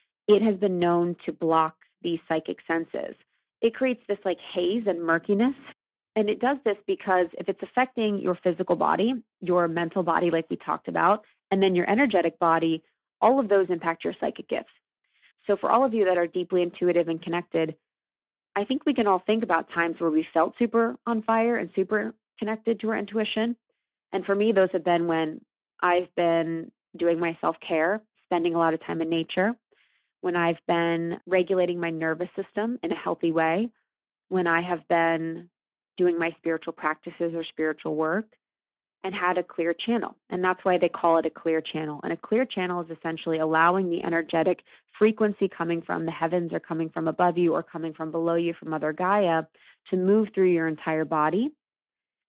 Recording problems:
phone-call audio

